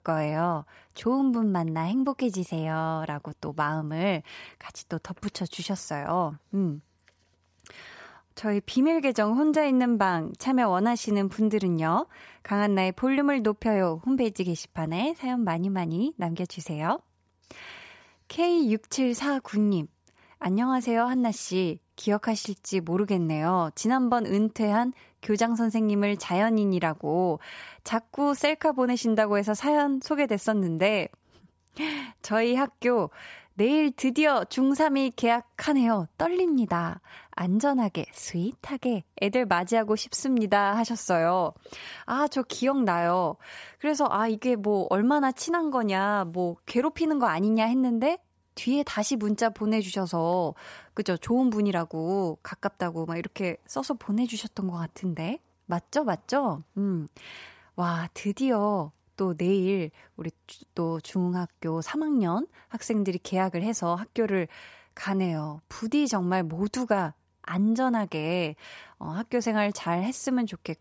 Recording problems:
high frequencies cut off; noticeable; nothing above 8 kHz

